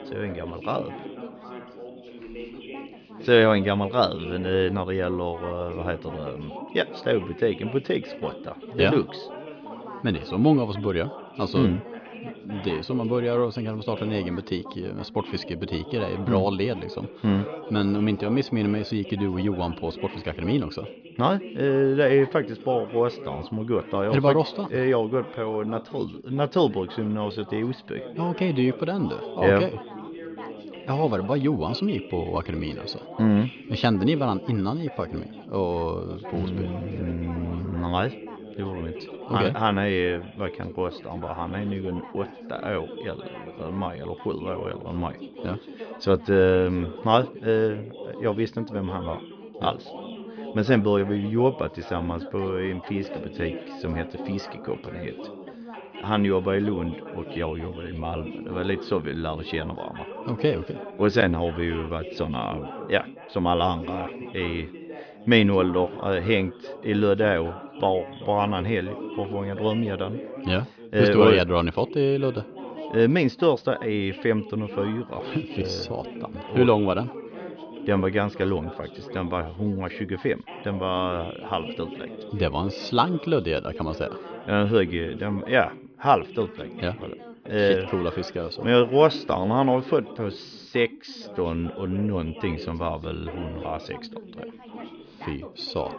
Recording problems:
high frequencies cut off; noticeable; nothing above 5.5 kHz
background chatter; noticeable; throughout; 3 voices, 15 dB below the speech

